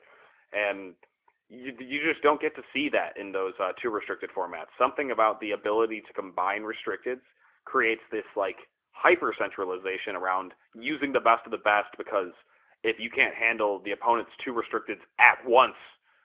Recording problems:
phone-call audio; nothing above 3.5 kHz

